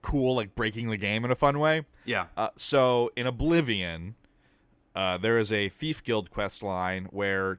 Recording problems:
high frequencies cut off; severe; nothing above 4 kHz

